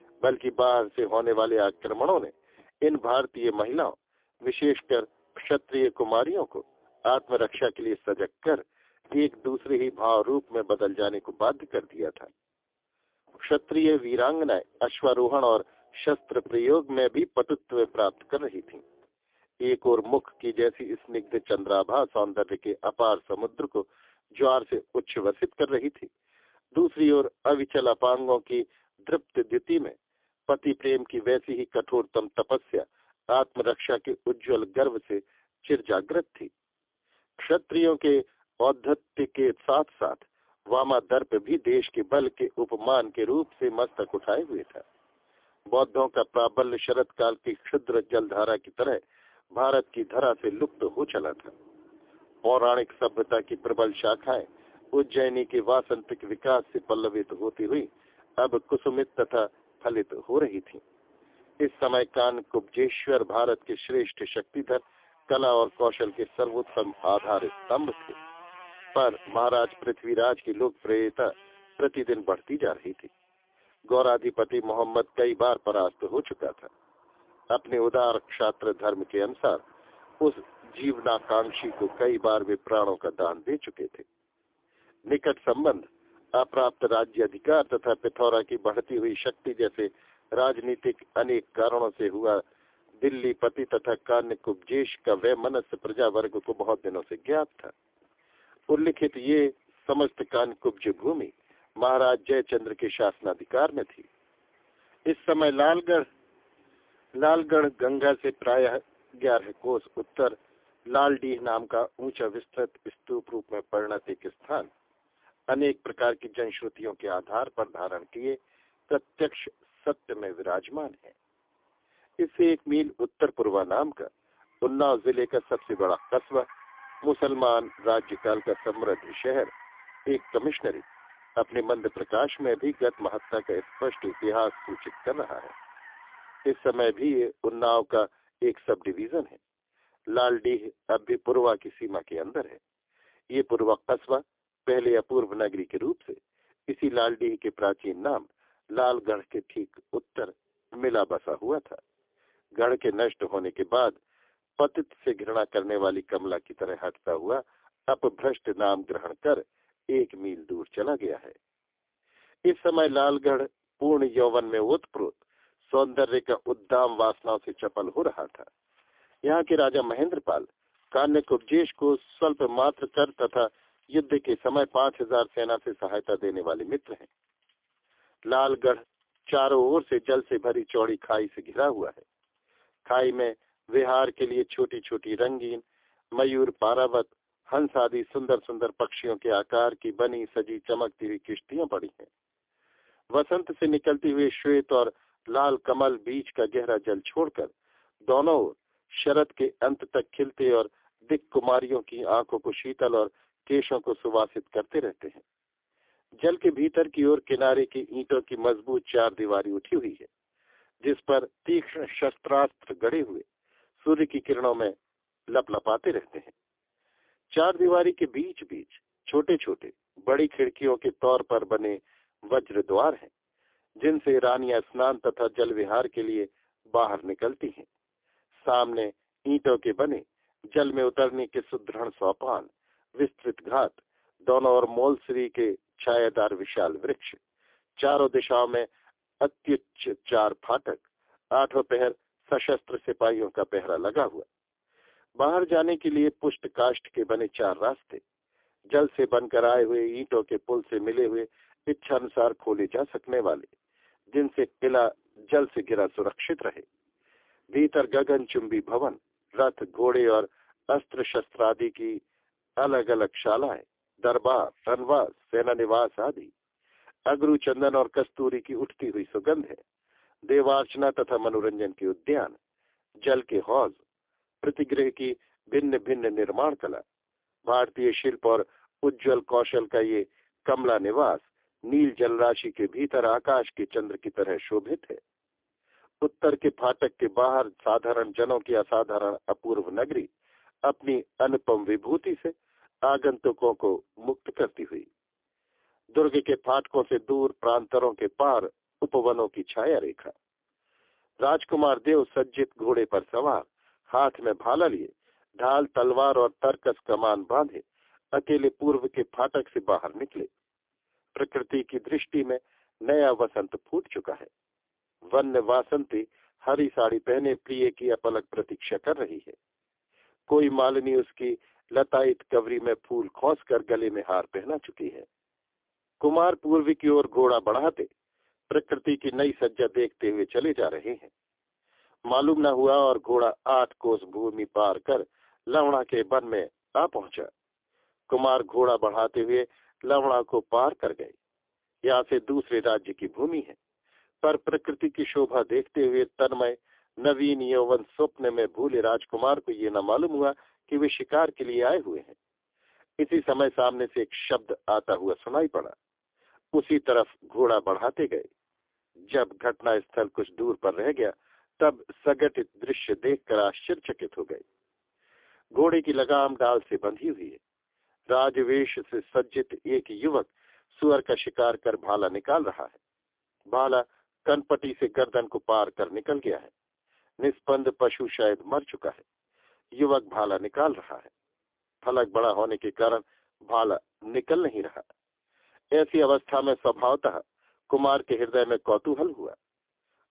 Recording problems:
phone-call audio; poor line; nothing above 3.5 kHz
traffic noise; faint; throughout; 25 dB below the speech

